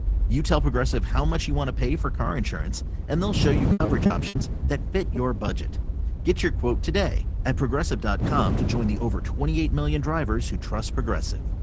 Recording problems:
high frequencies cut off; noticeable; nothing above 7.5 kHz
garbled, watery; slightly
wind noise on the microphone; heavy; 8 dB below the speech
low rumble; noticeable; throughout; 20 dB below the speech
choppy; very; from 3.5 to 5.5 s; 18% of the speech affected

